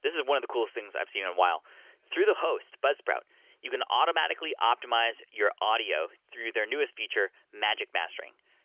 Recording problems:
phone-call audio; nothing above 3 kHz

